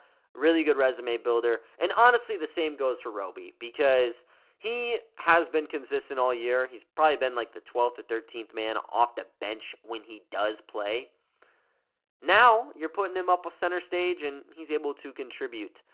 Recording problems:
phone-call audio; nothing above 4 kHz

